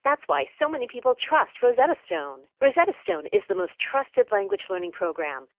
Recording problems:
phone-call audio; poor line; nothing above 3 kHz

